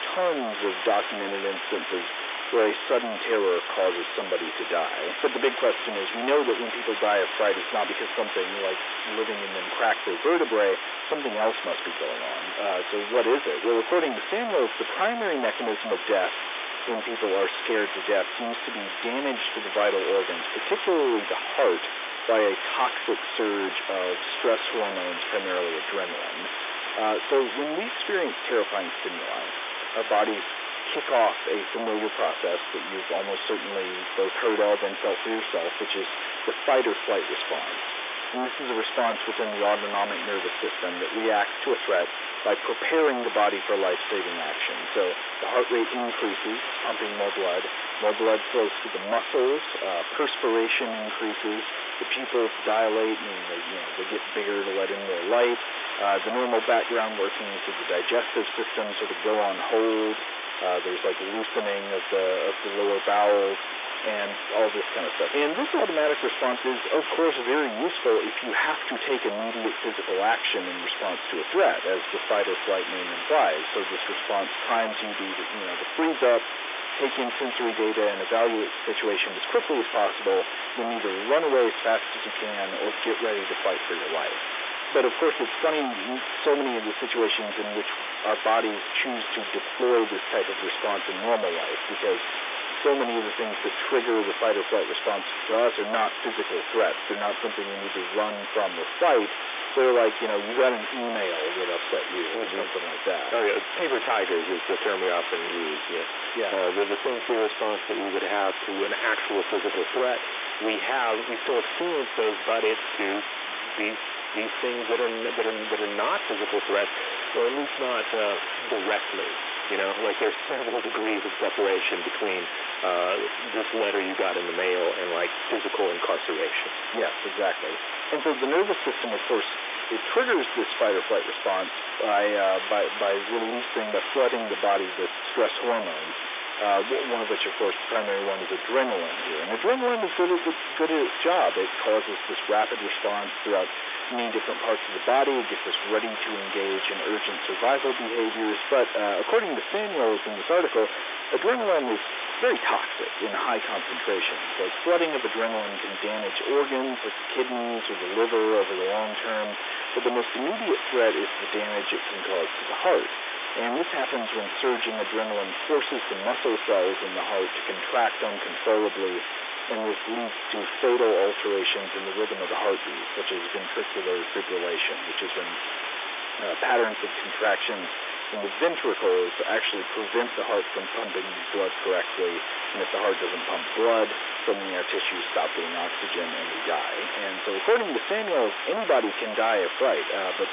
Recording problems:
distortion; heavy; 17% of the sound clipped
phone-call audio; nothing above 3 kHz
hiss; loud; throughout; 4 dB below the speech

